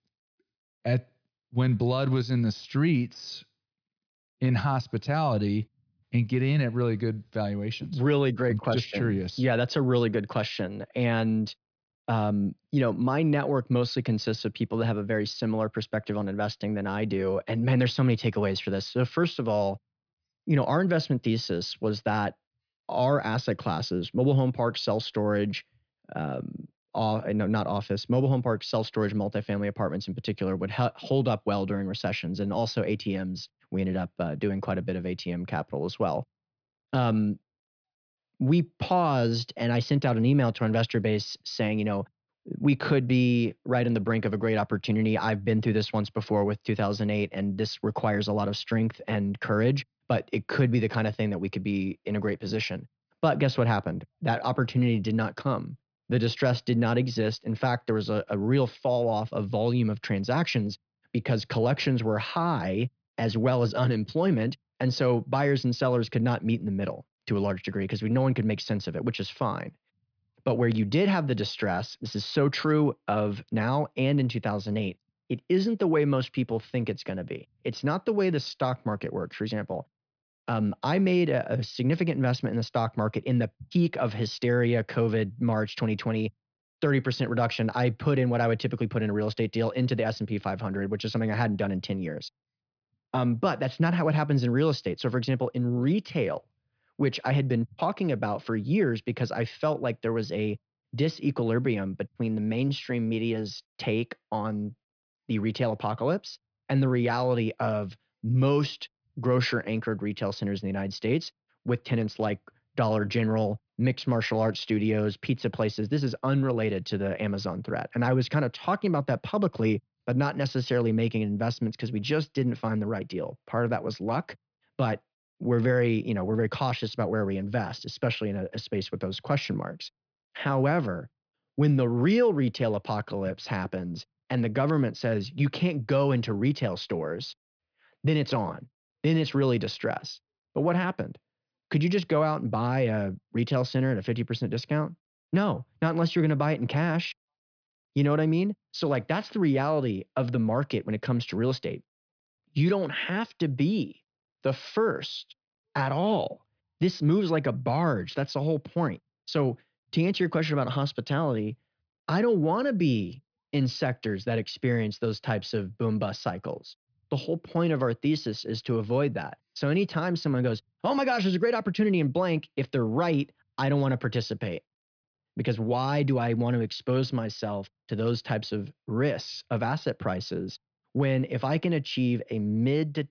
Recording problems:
high frequencies cut off; noticeable; nothing above 5.5 kHz

